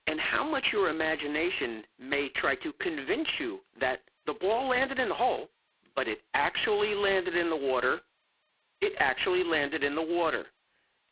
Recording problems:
phone-call audio; poor line; nothing above 4 kHz

